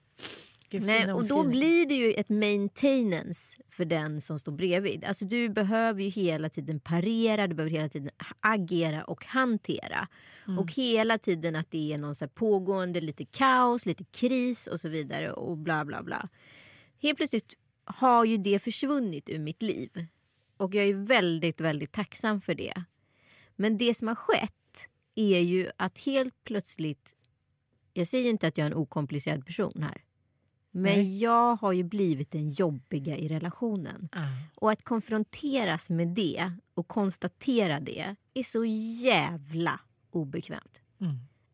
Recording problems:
high frequencies cut off; severe; nothing above 4 kHz

